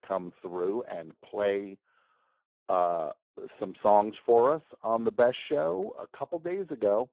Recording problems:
phone-call audio; poor line

